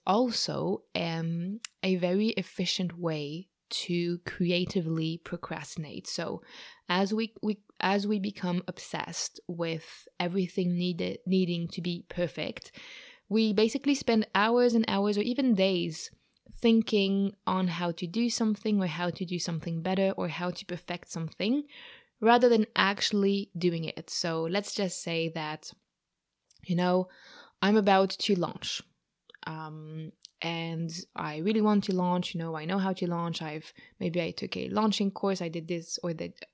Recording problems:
high frequencies cut off; noticeable; nothing above 8 kHz

